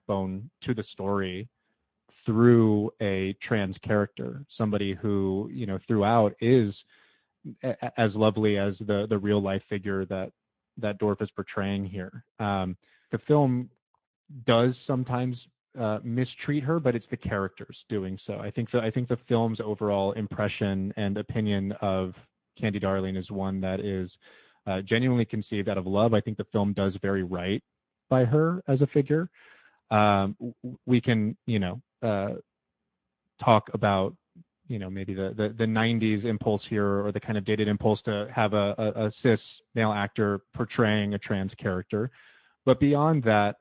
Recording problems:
high frequencies cut off; severe; nothing above 3.5 kHz
garbled, watery; slightly

